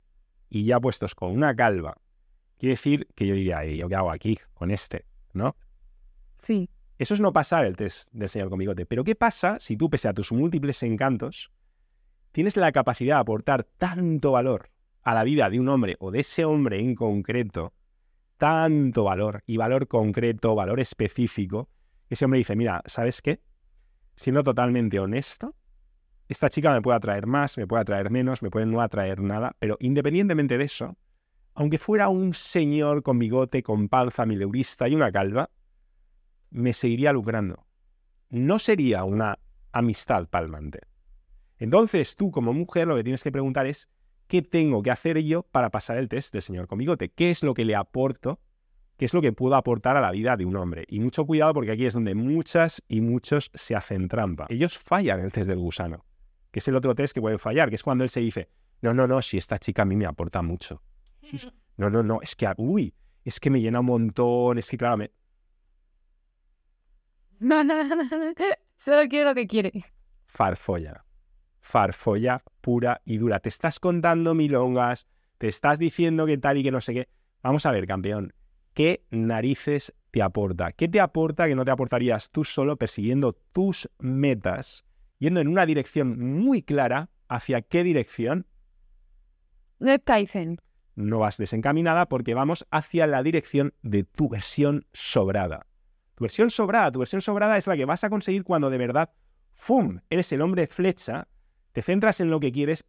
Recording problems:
high frequencies cut off; severe; nothing above 4 kHz

